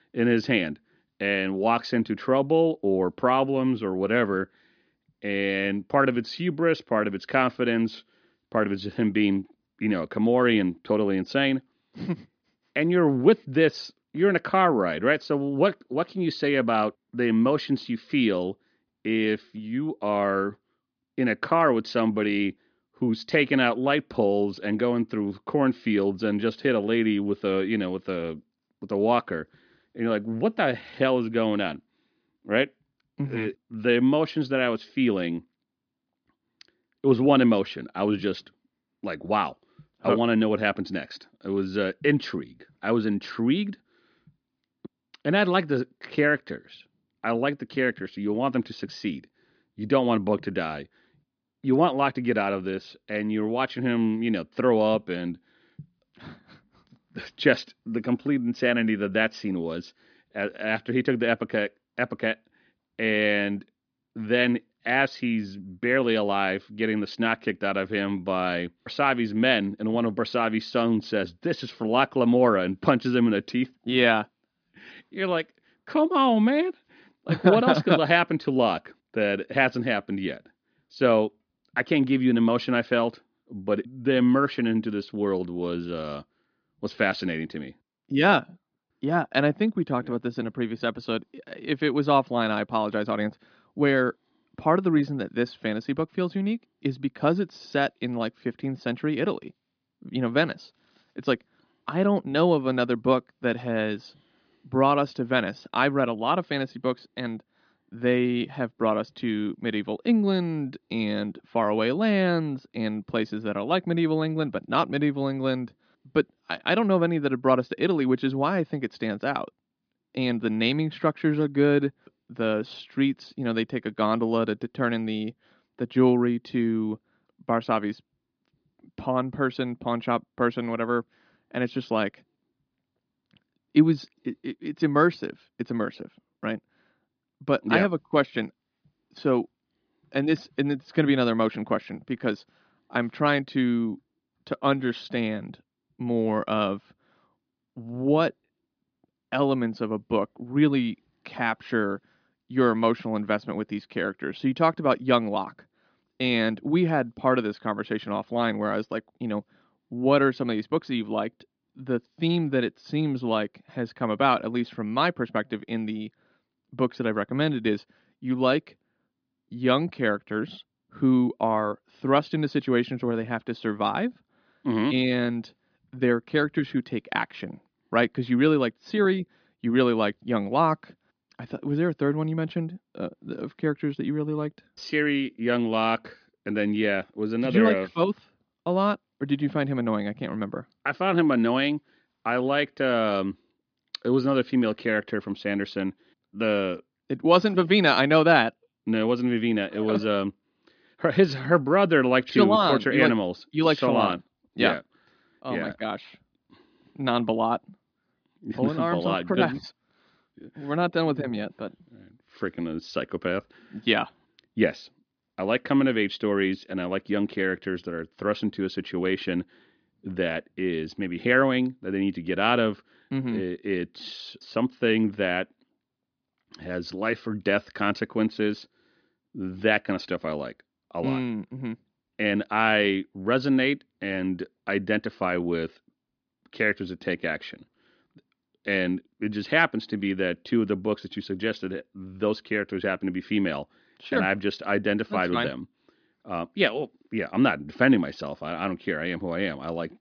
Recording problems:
high frequencies cut off; noticeable; nothing above 5.5 kHz

